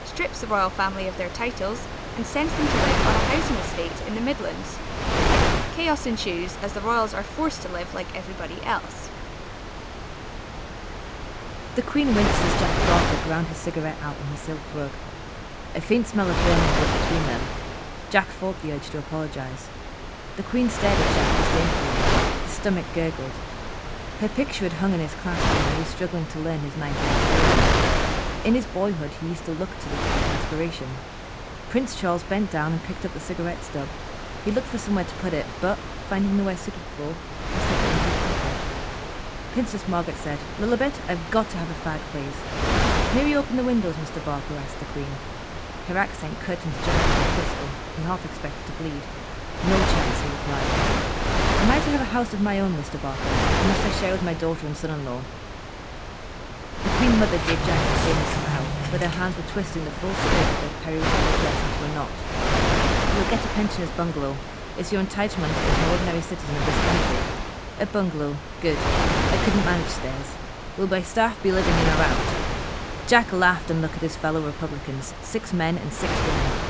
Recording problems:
high frequencies cut off; noticeable; nothing above 8 kHz
wind noise on the microphone; heavy; 1 dB above the speech
door banging; loud; from 57 s to 1:01; peak 1 dB above the speech

